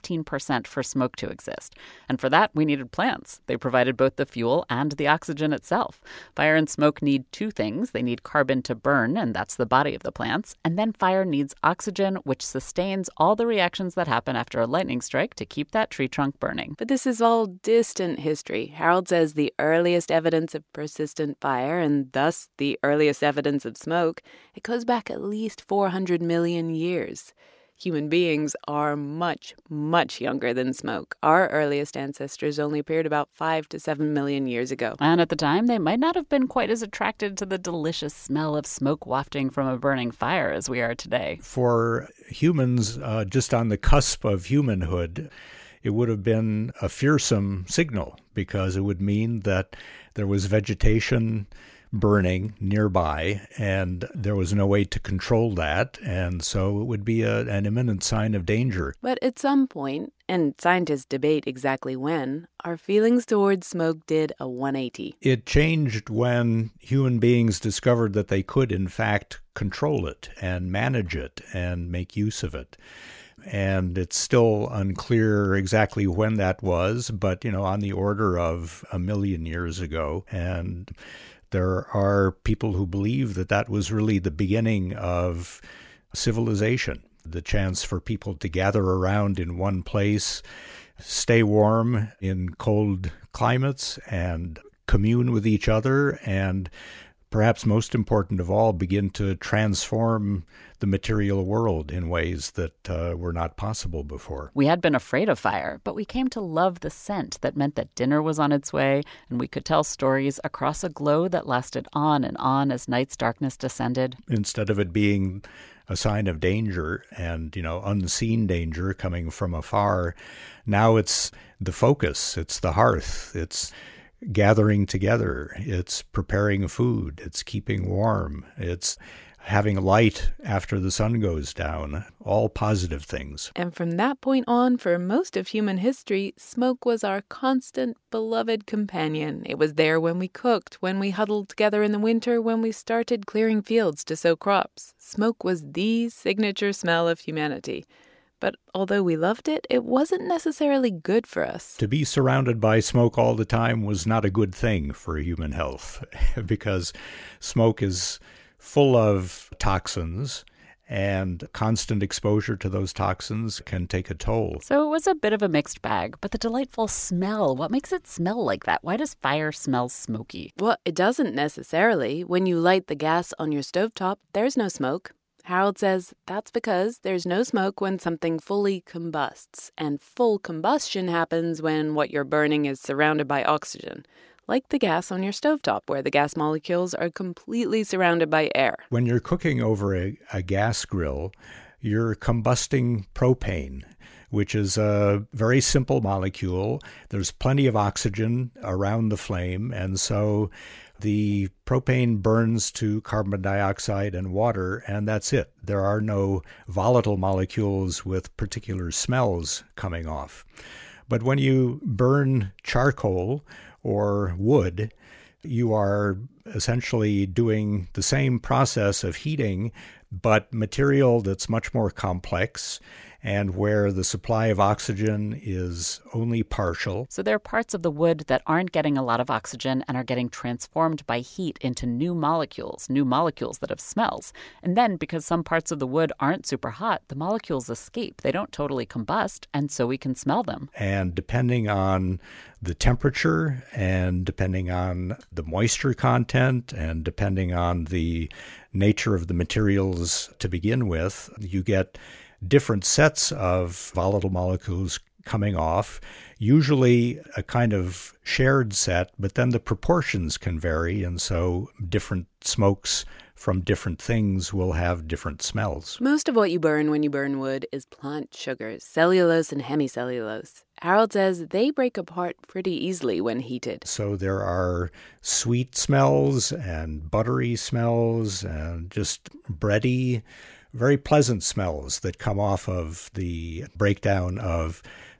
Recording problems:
high frequencies cut off; noticeable; nothing above 8 kHz

